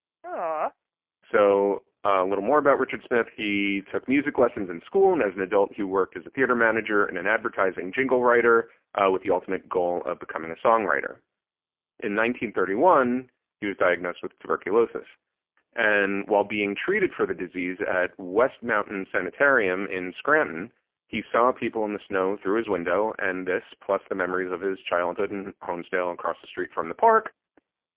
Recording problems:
phone-call audio; poor line; nothing above 3 kHz

